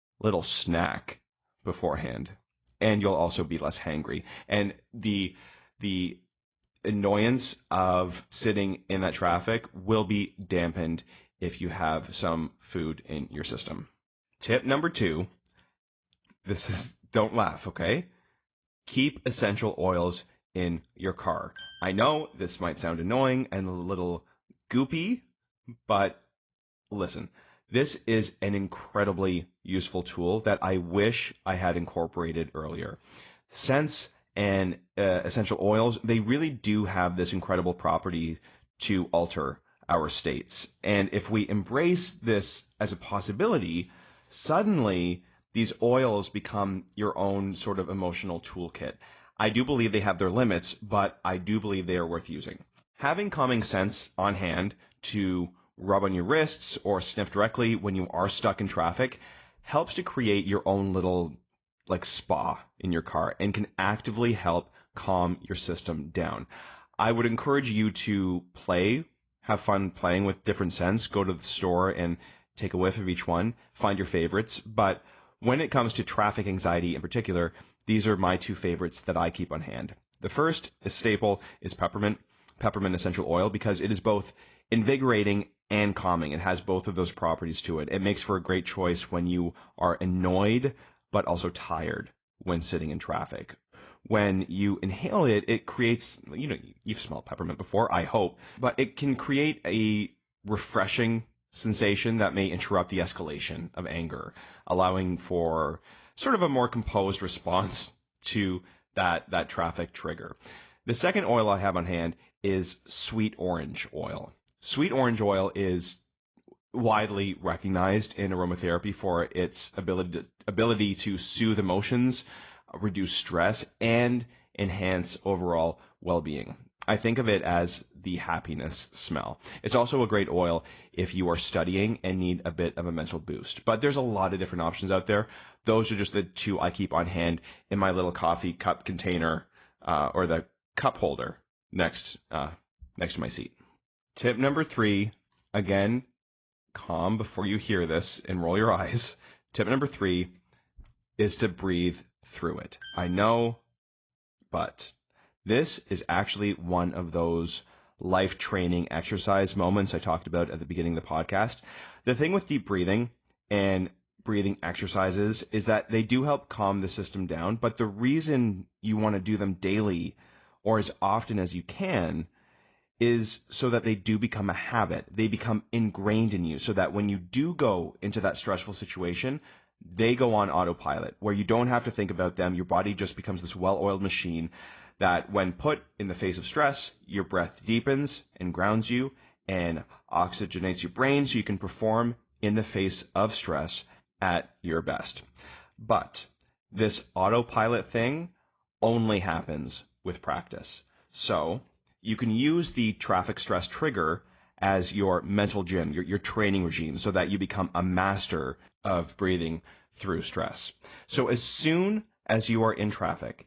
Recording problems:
high frequencies cut off; severe; nothing above 4 kHz
garbled, watery; slightly

